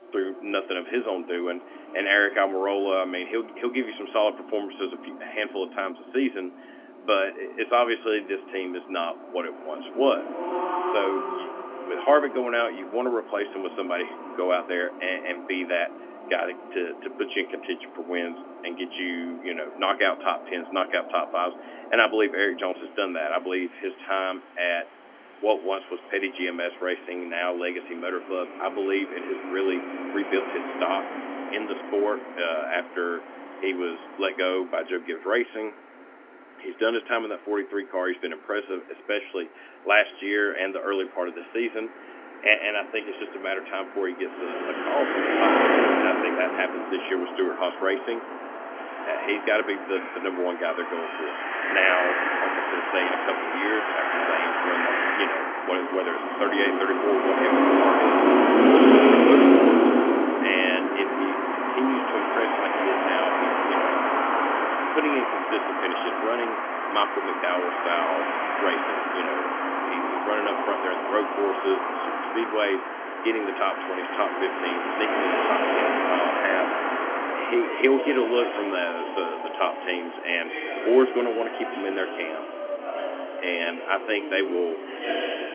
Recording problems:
phone-call audio; nothing above 3.5 kHz
traffic noise; very loud; throughout; 2 dB above the speech

